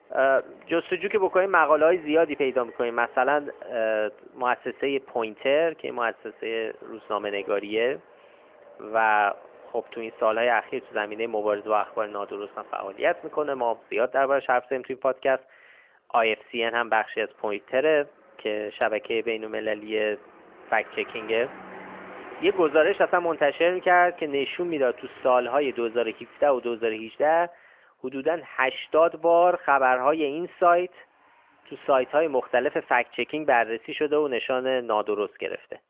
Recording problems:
phone-call audio; nothing above 3 kHz
traffic noise; faint; throughout; 25 dB below the speech

